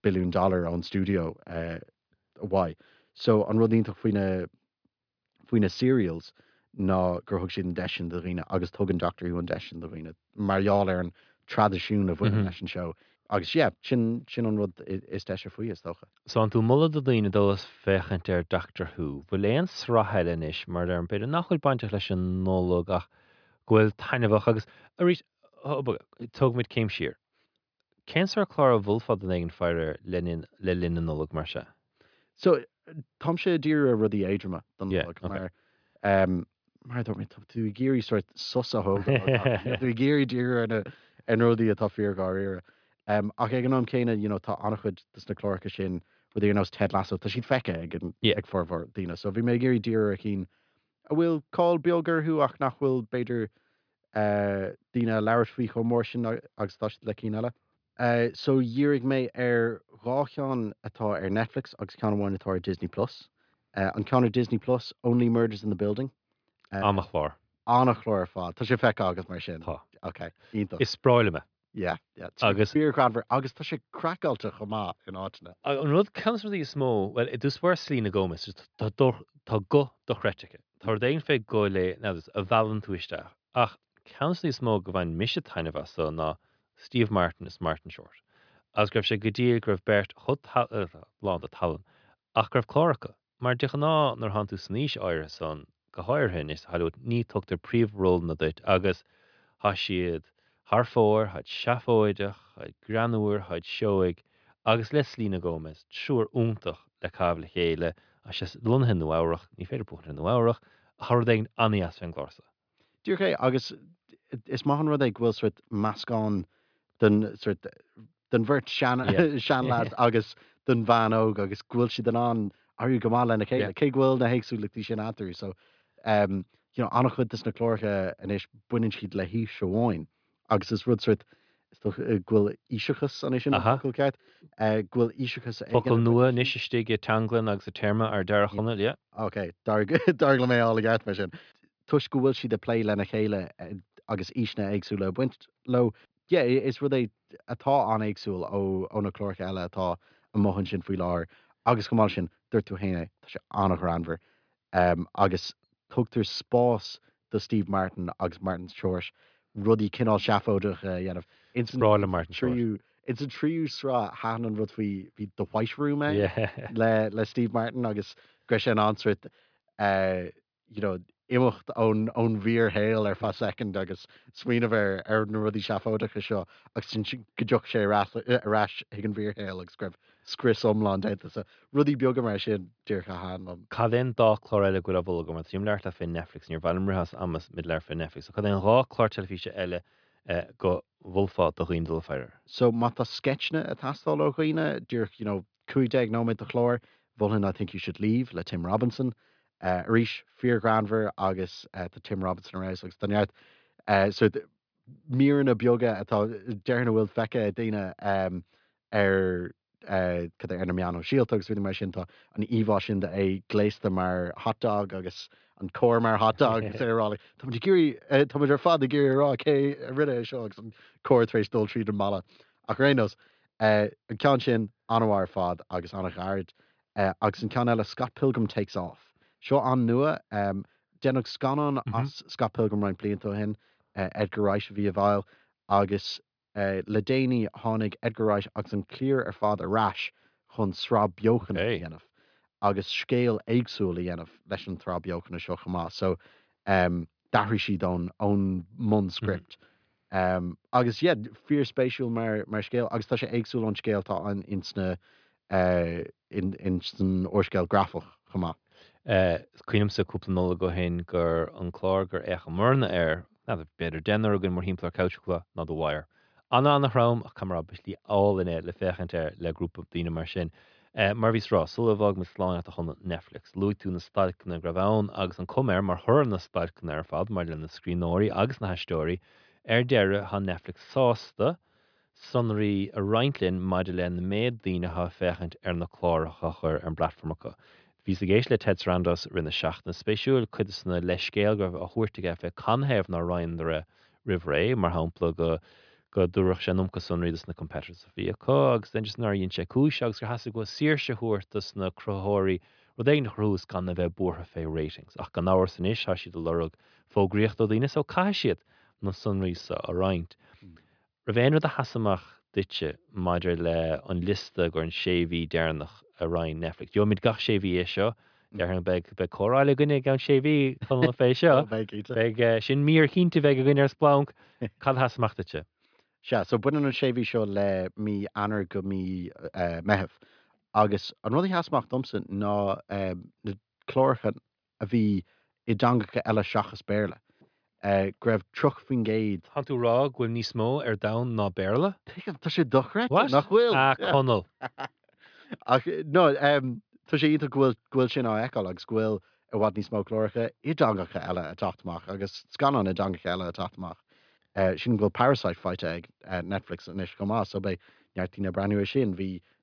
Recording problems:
high frequencies cut off; noticeable; nothing above 5.5 kHz

